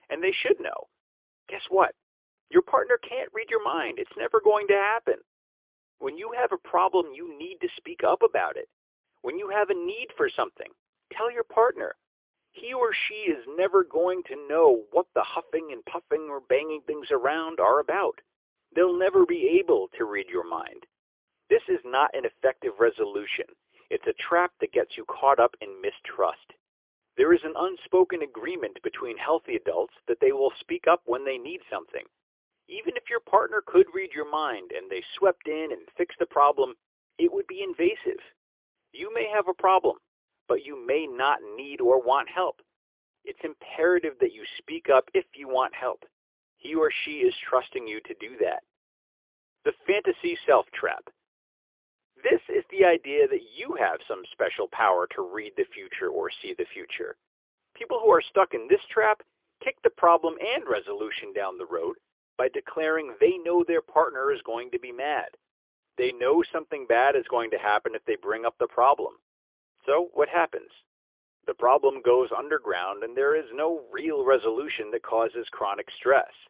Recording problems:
phone-call audio; poor line; nothing above 3.5 kHz

